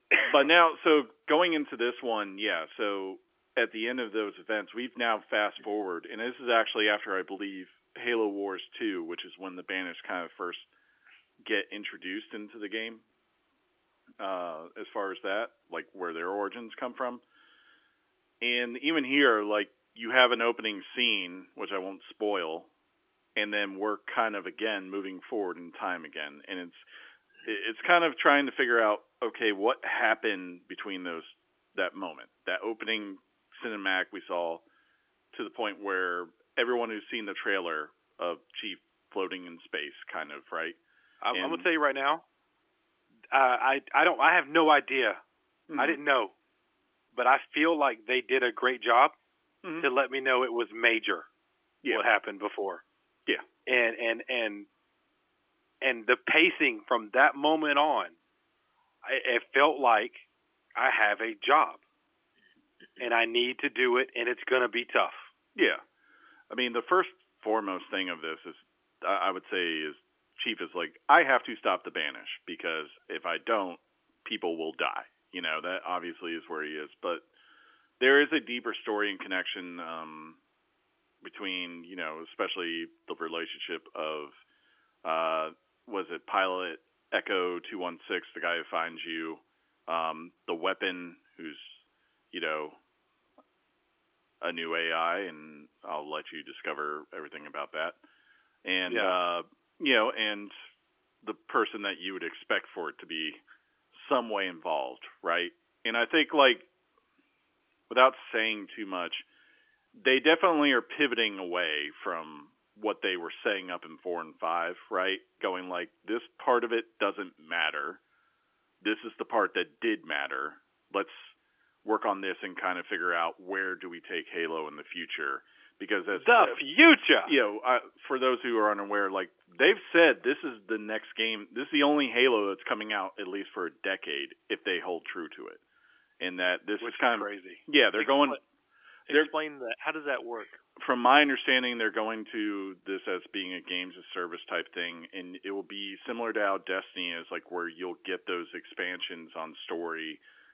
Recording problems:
phone-call audio; nothing above 3.5 kHz

